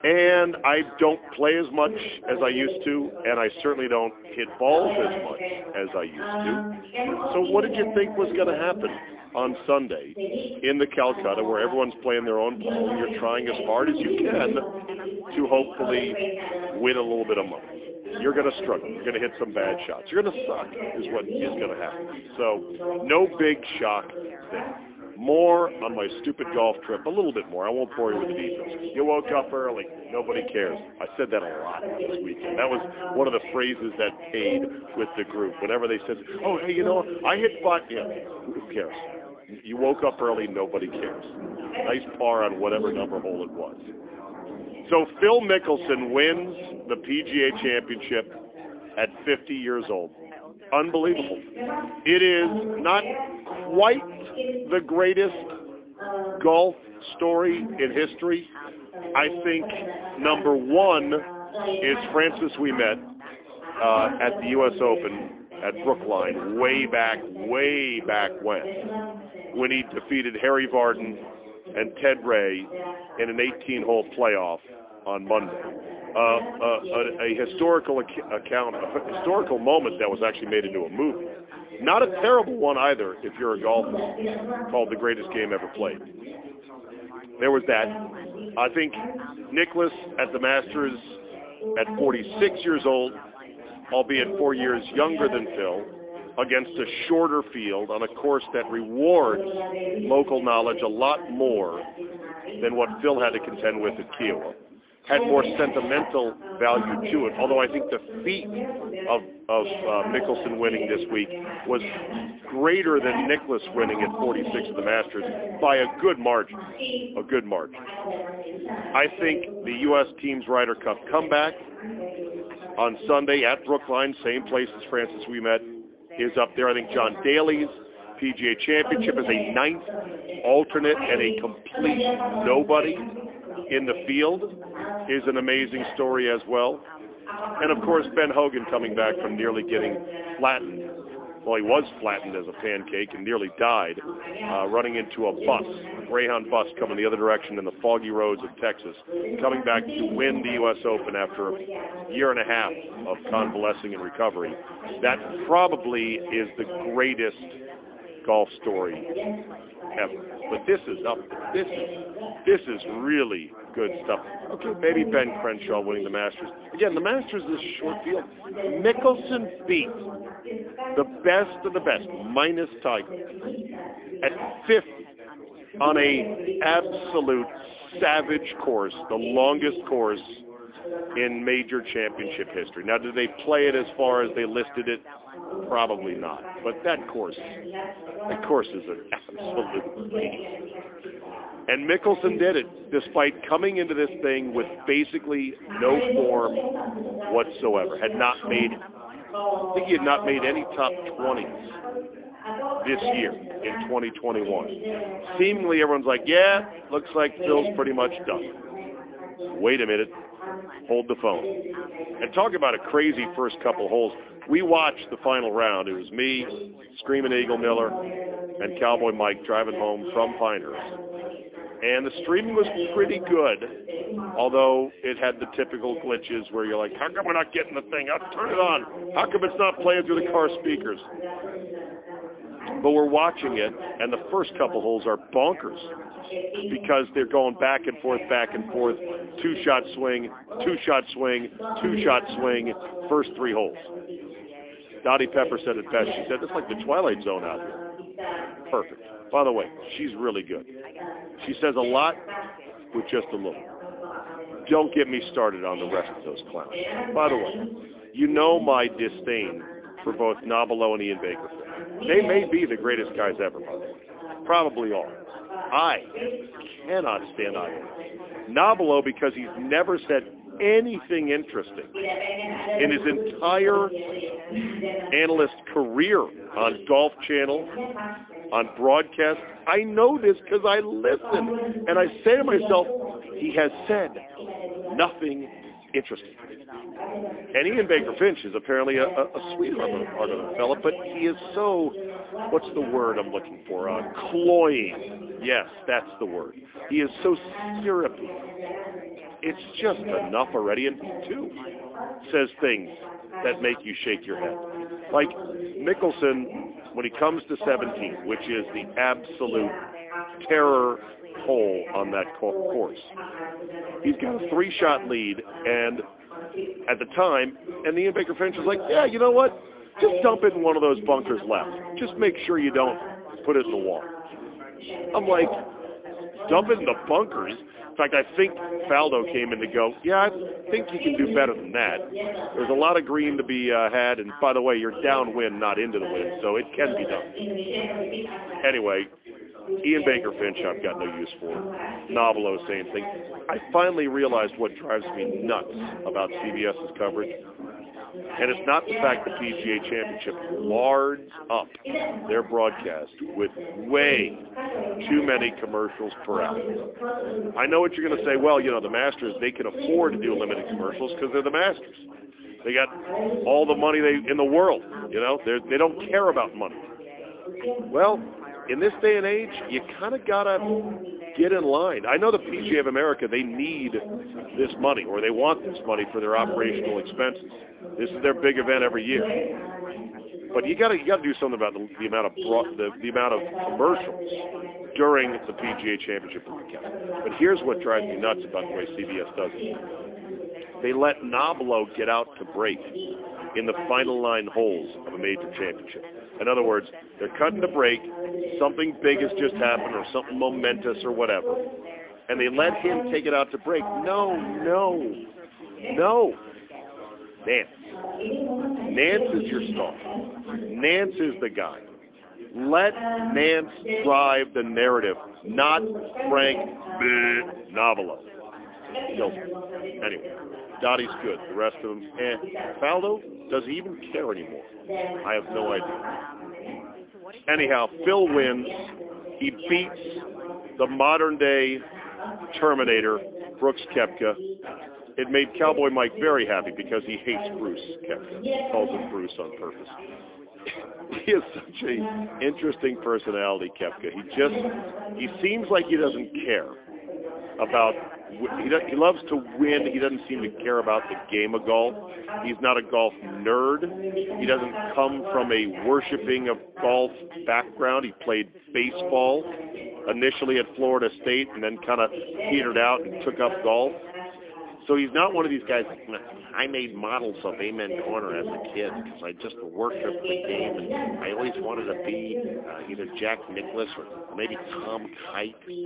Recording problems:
phone-call audio; poor line; nothing above 3.5 kHz
background chatter; loud; throughout; 4 voices, 10 dB below the speech
rain or running water; faint; throughout; 30 dB below the speech

